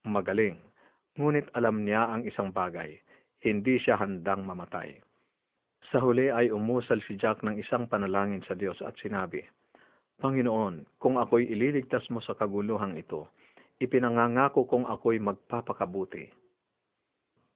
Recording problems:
phone-call audio

